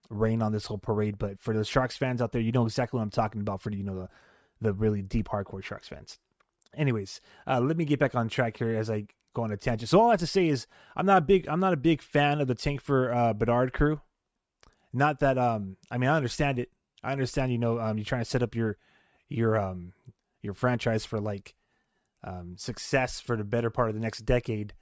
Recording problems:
high frequencies cut off; noticeable; nothing above 8 kHz

